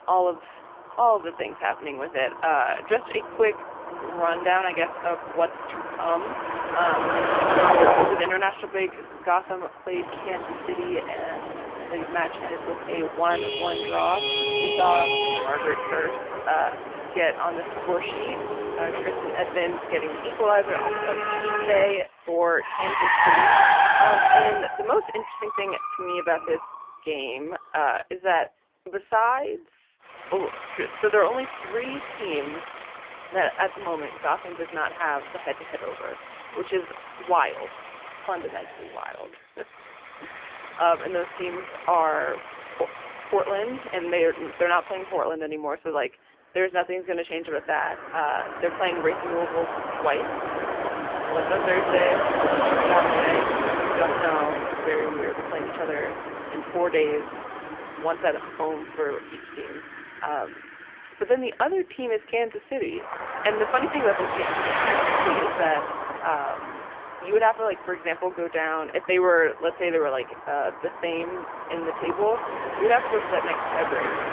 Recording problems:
phone-call audio; poor line; nothing above 3 kHz
traffic noise; loud; throughout; as loud as the speech

